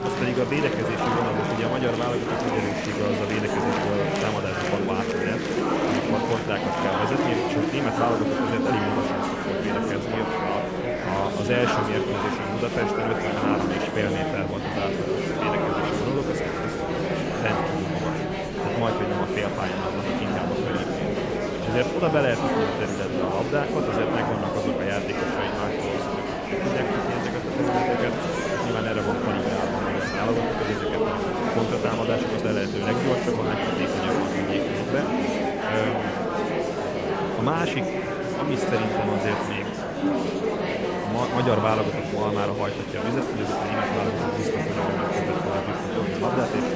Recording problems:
high frequencies cut off; noticeable; nothing above 8 kHz
murmuring crowd; very loud; throughout; 3 dB above the speech
electrical hum; noticeable; throughout; 50 Hz, 20 dB below the speech

